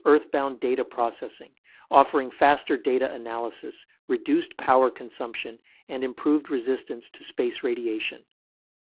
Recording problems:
phone-call audio; poor line

